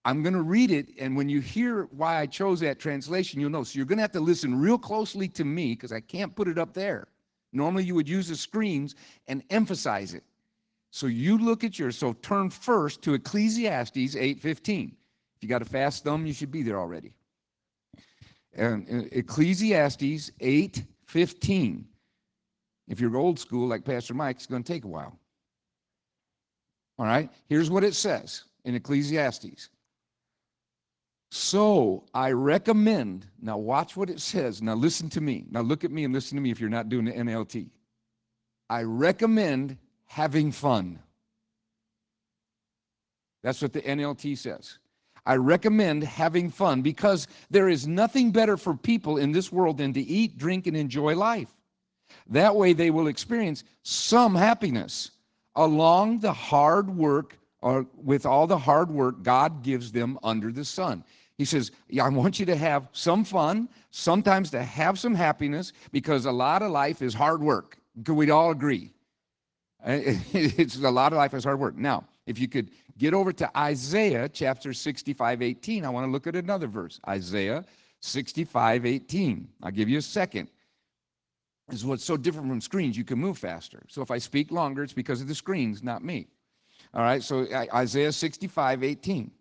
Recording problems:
high frequencies cut off; noticeable; nothing above 8 kHz
garbled, watery; slightly

